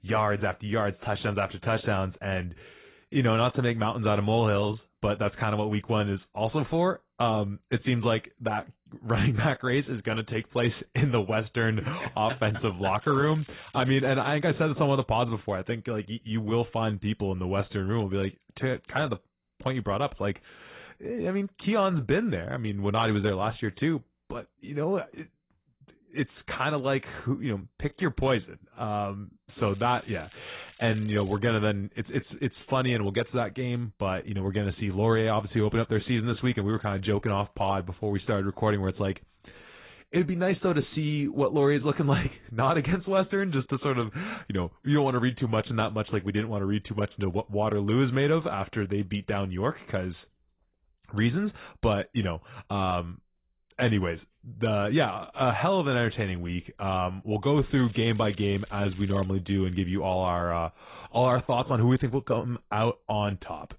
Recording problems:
high frequencies cut off; severe; nothing above 4 kHz
garbled, watery; slightly
crackling; faint; from 13 to 14 s, from 30 to 31 s and from 58 to 59 s; 25 dB below the speech

